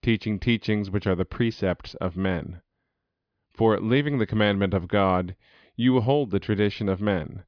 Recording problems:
high frequencies cut off; noticeable; nothing above 5.5 kHz

